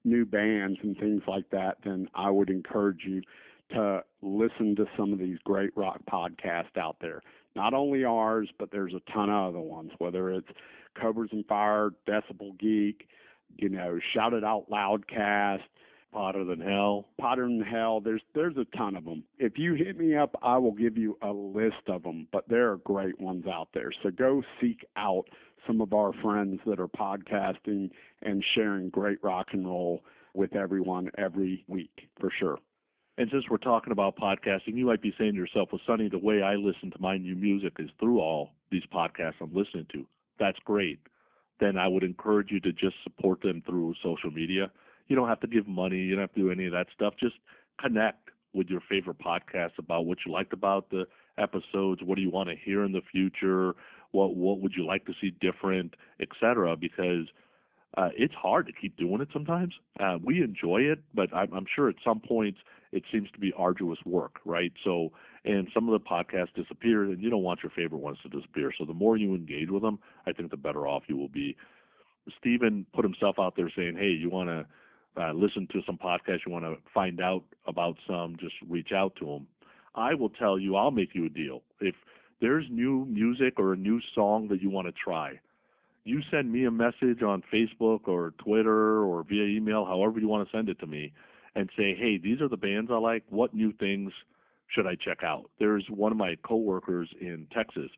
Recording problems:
phone-call audio; nothing above 3.5 kHz

